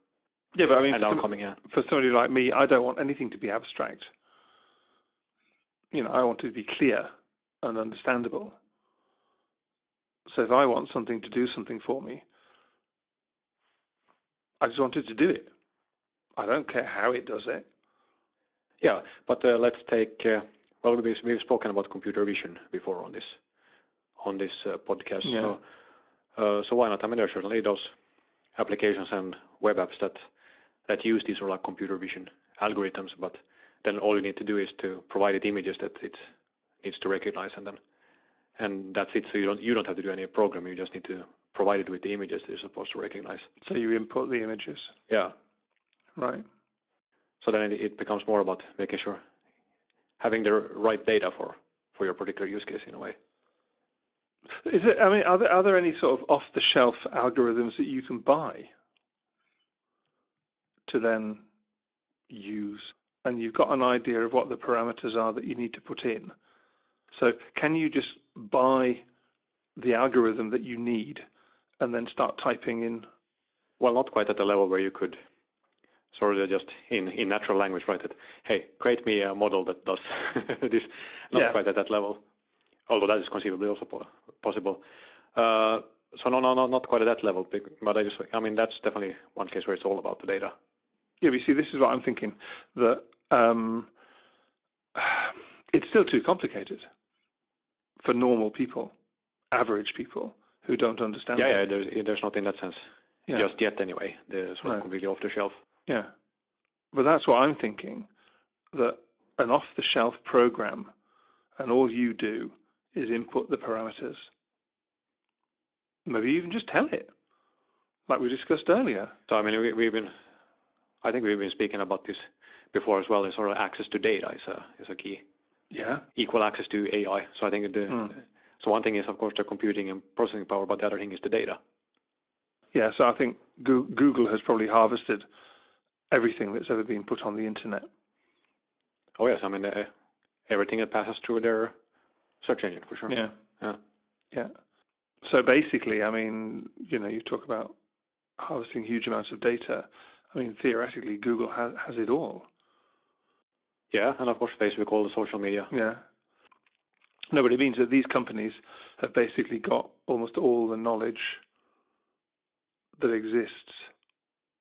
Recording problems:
phone-call audio

